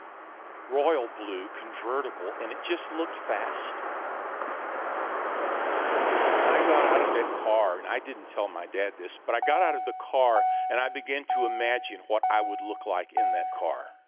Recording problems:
phone-call audio; nothing above 3.5 kHz
traffic noise; very loud; throughout; 1 dB above the speech

